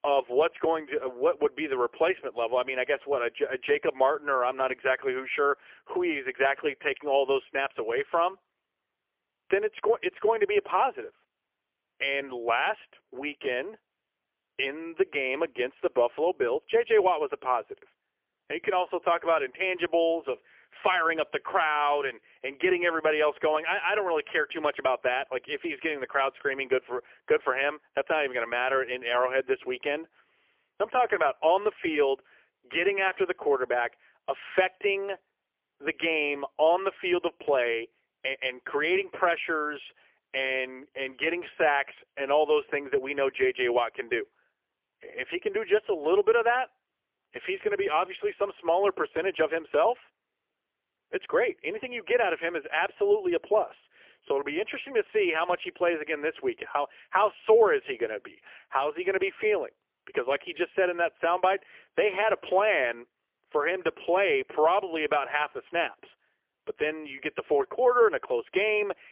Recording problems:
phone-call audio; poor line; nothing above 3 kHz

